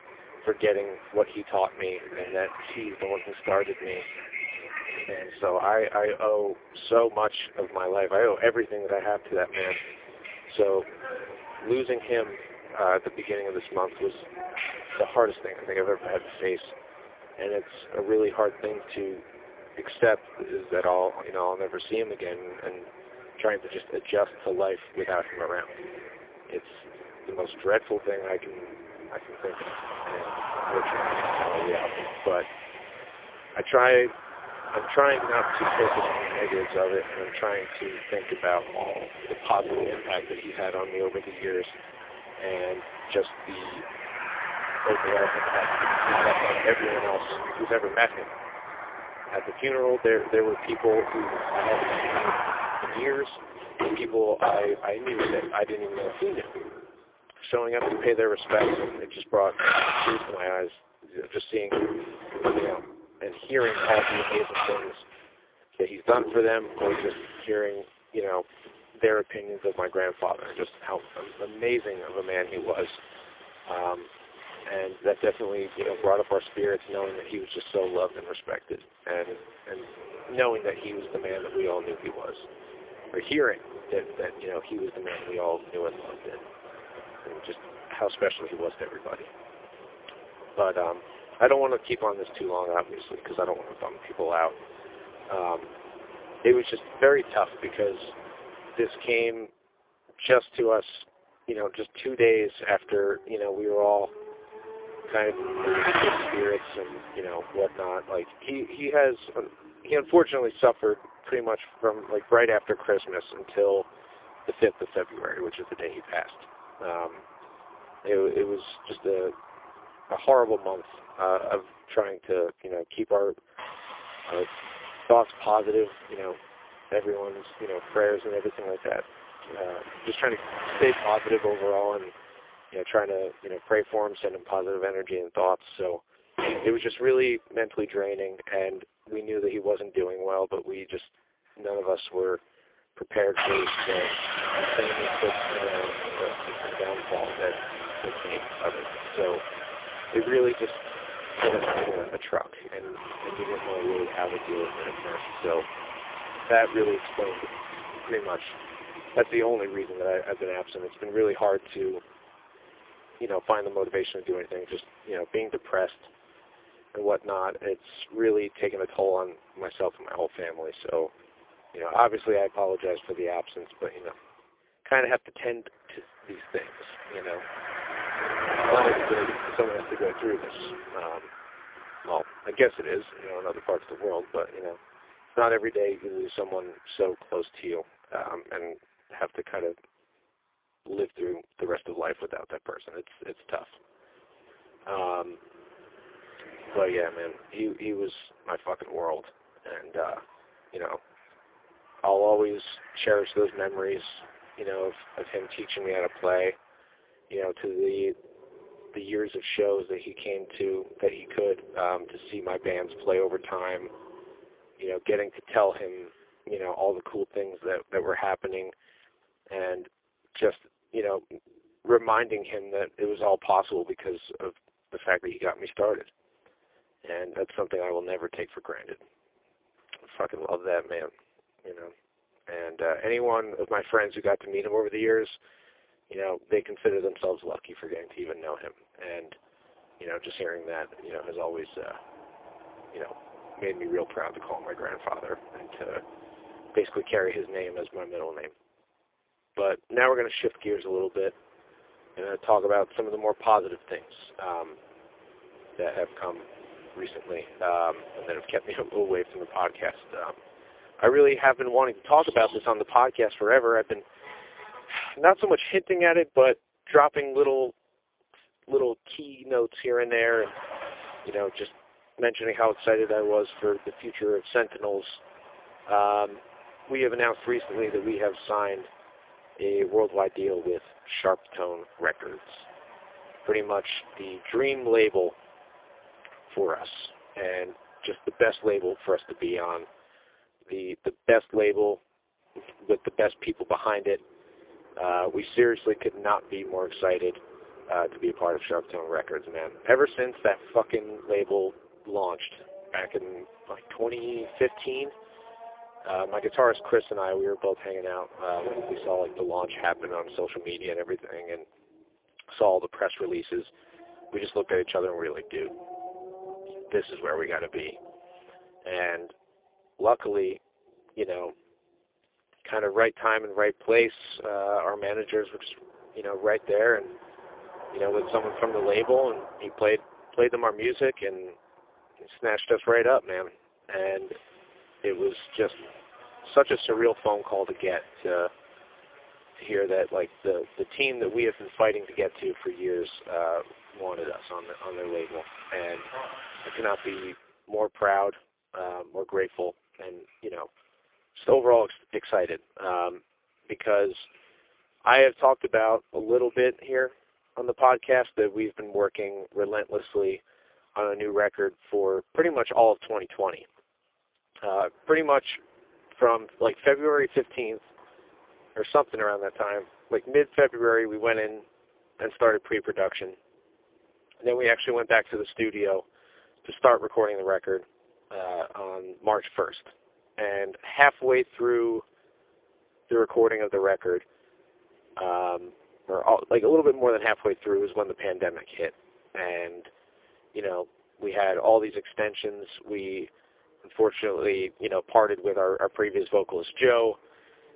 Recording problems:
phone-call audio; poor line; nothing above 3.5 kHz
traffic noise; loud; throughout; 8 dB below the speech

